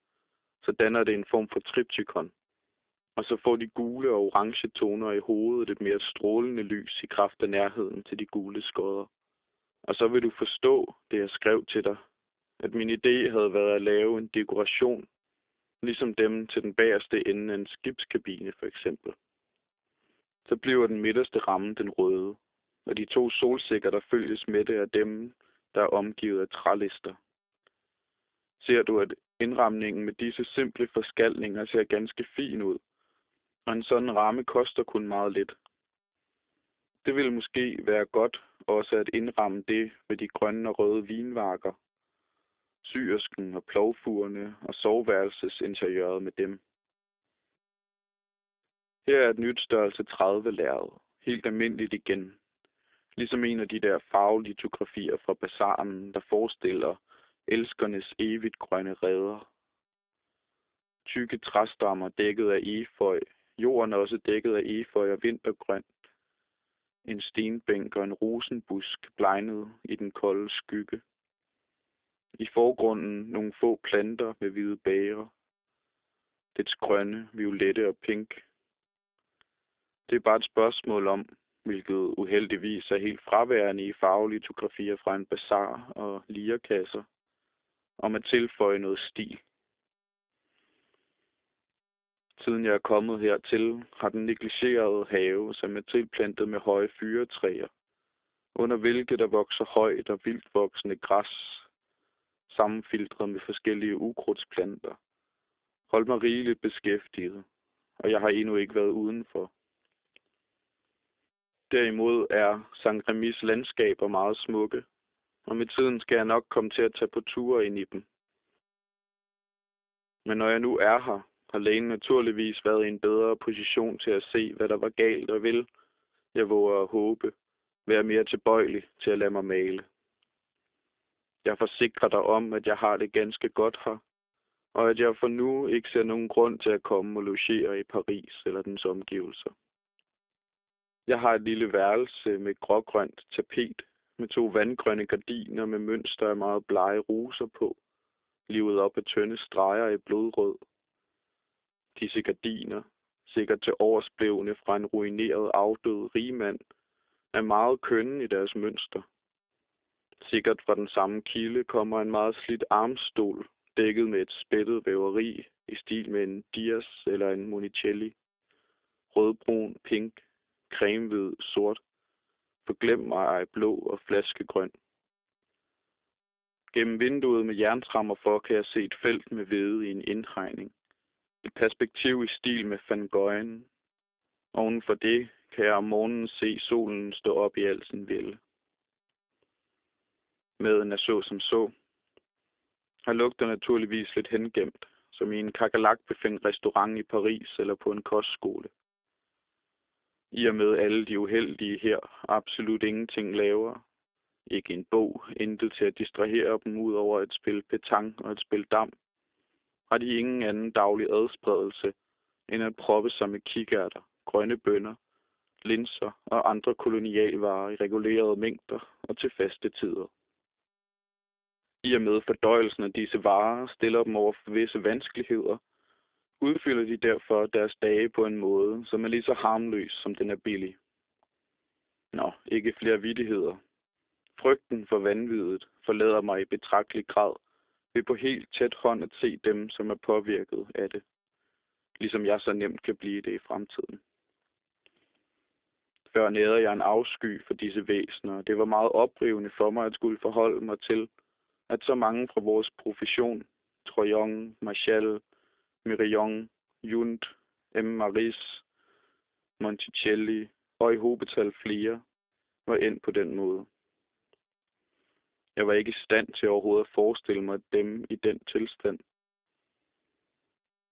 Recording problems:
phone-call audio; nothing above 3.5 kHz

